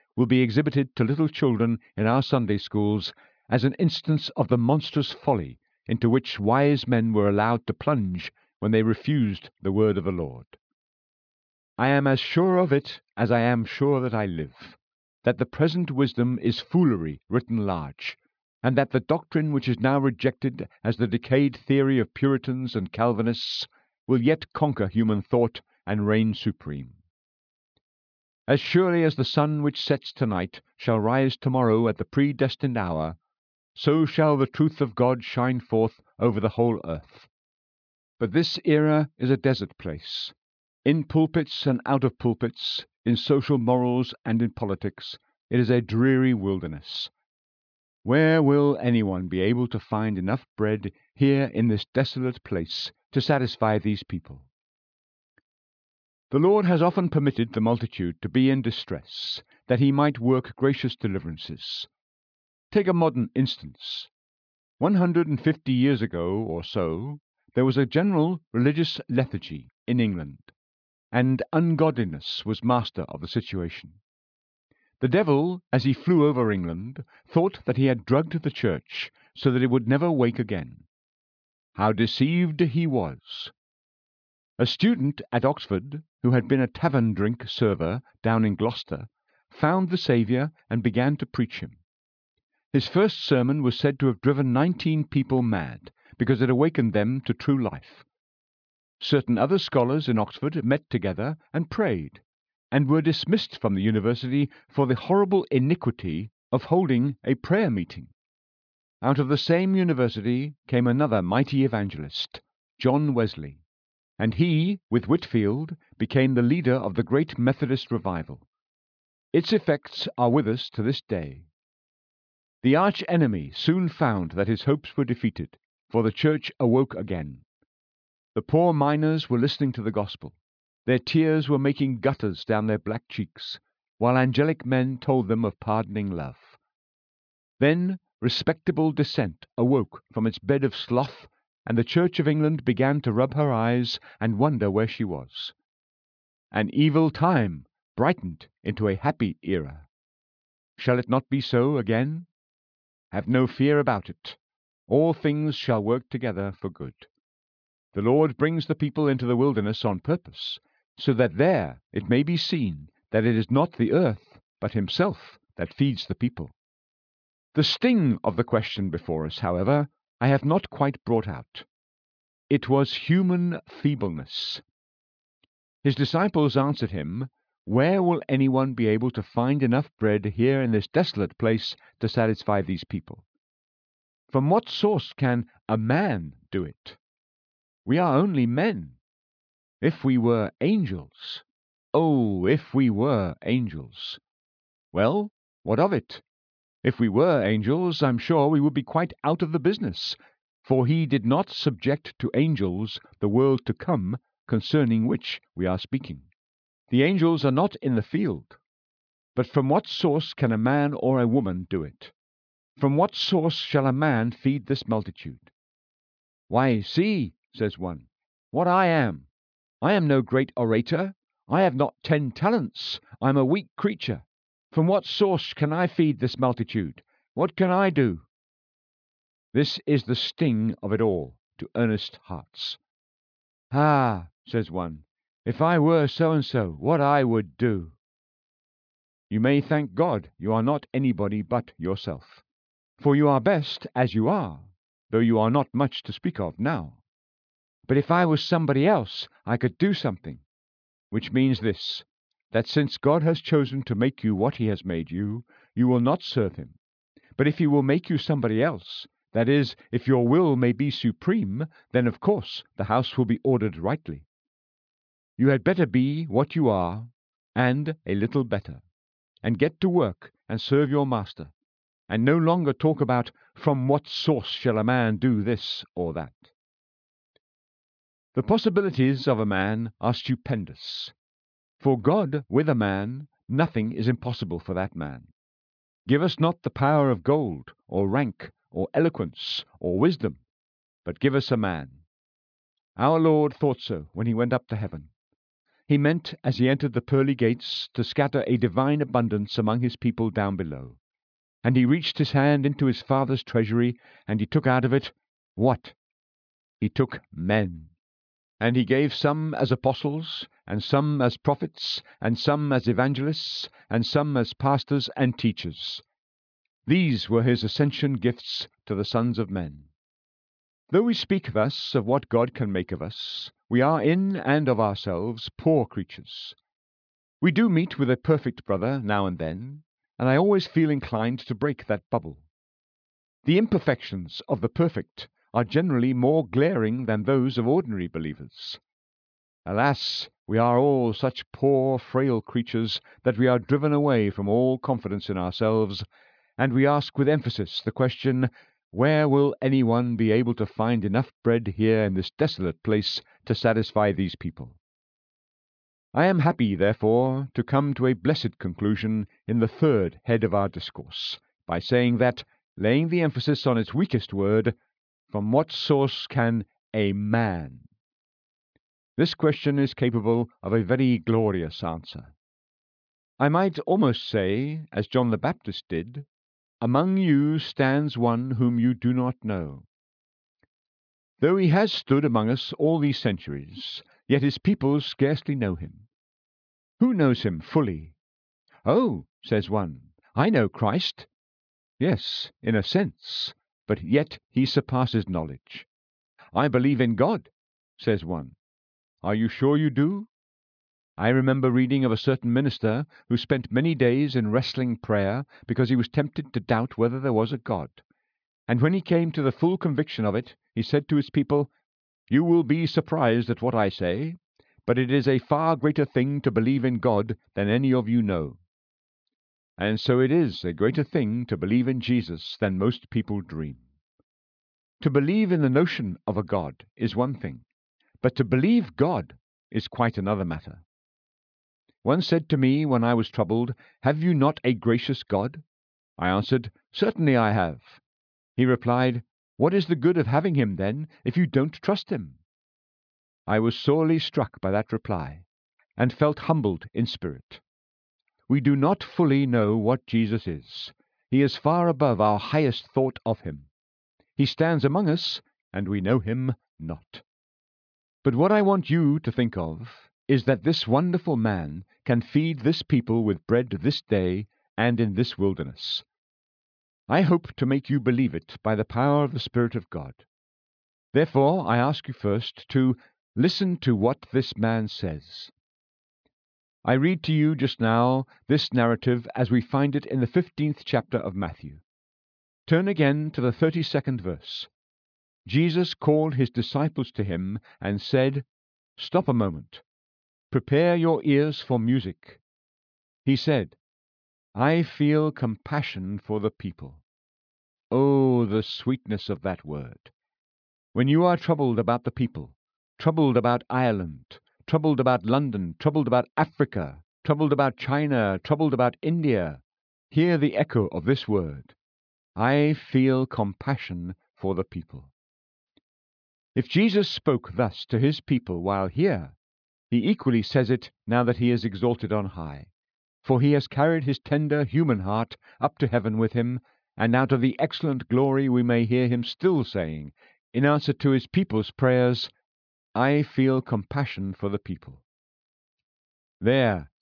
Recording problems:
high frequencies cut off; noticeable; nothing above 5.5 kHz

